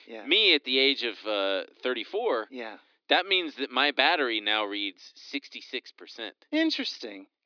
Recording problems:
high frequencies cut off; noticeable; nothing above 5.5 kHz
thin; very slightly; fading below 250 Hz

